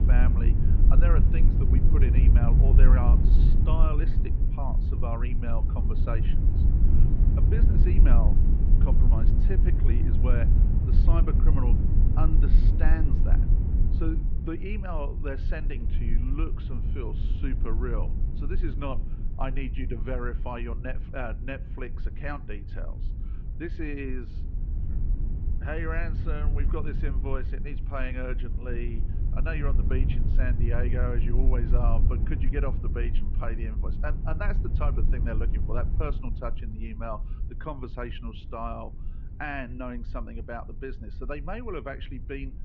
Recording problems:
muffled; very; fading above 3 kHz
high frequencies cut off; slight; nothing above 8 kHz
low rumble; loud; throughout; 5 dB below the speech

